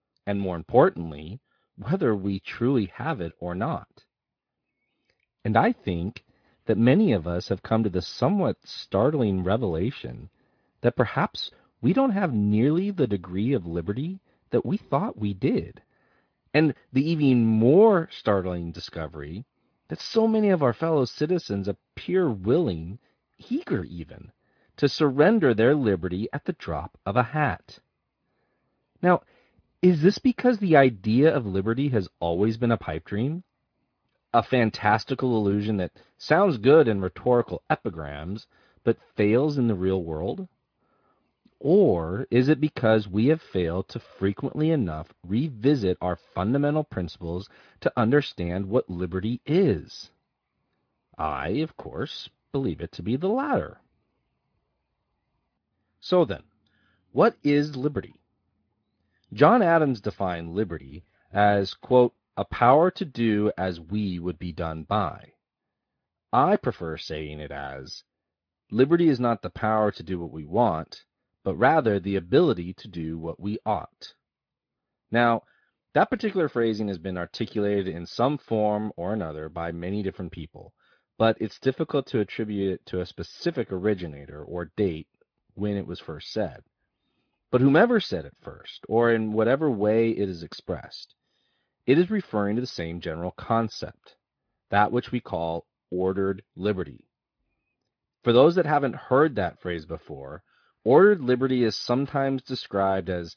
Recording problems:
high frequencies cut off; noticeable; nothing above 5 kHz
garbled, watery; slightly

